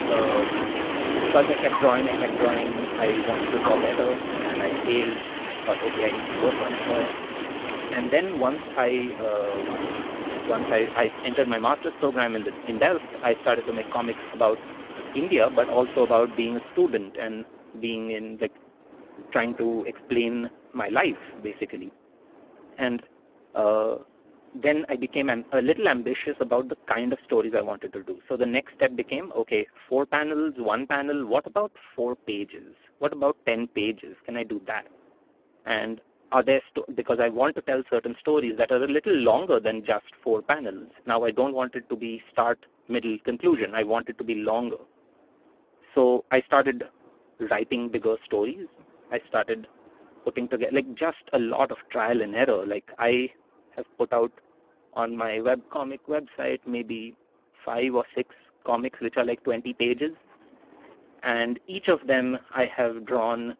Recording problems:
phone-call audio; poor line
wind in the background; loud; throughout; 5 dB below the speech

